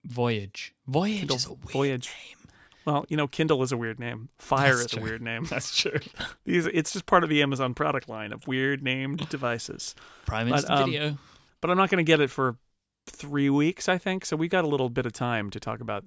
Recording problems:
high frequencies cut off; noticeable; nothing above 8 kHz

